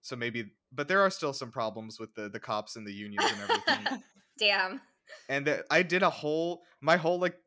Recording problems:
high frequencies cut off; noticeable; nothing above 8 kHz

